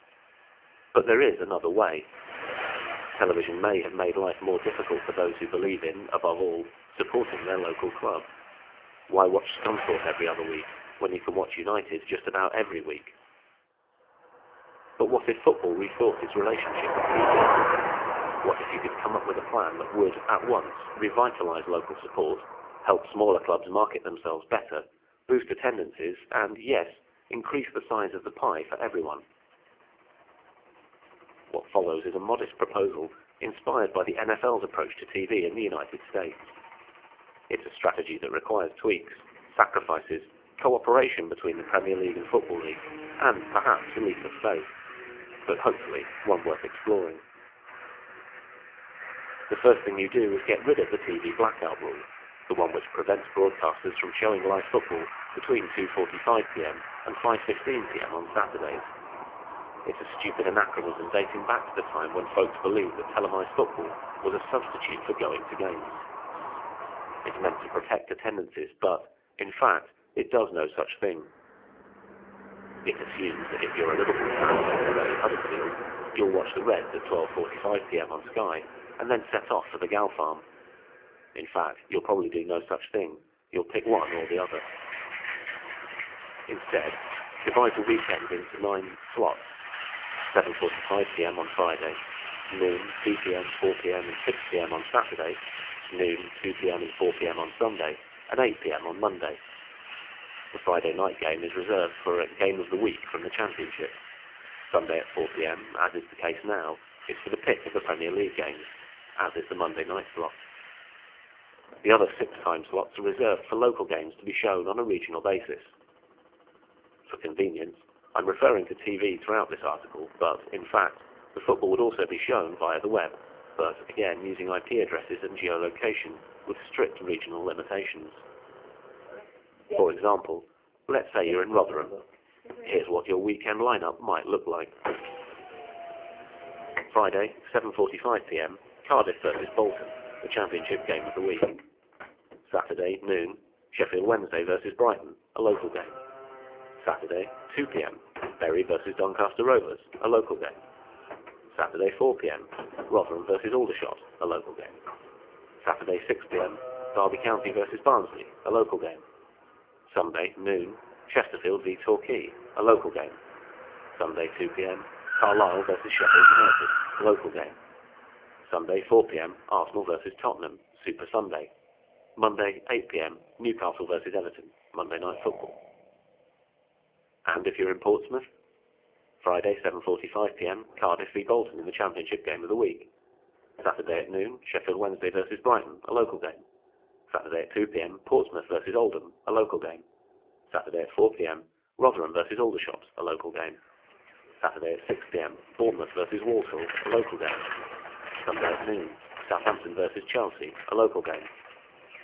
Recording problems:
phone-call audio; poor line; nothing above 3 kHz
traffic noise; loud; throughout; 5 dB below the speech

